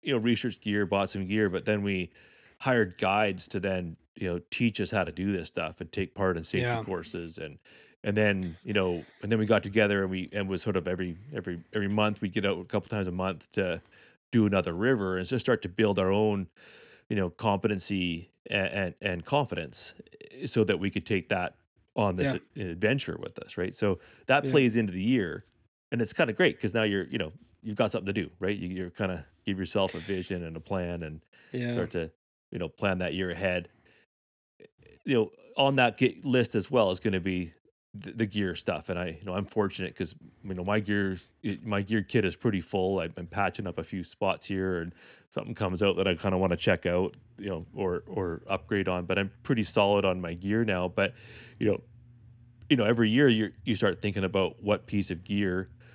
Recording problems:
high frequencies cut off; severe; nothing above 4 kHz

